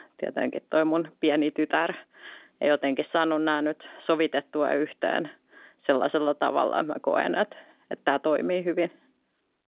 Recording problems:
phone-call audio

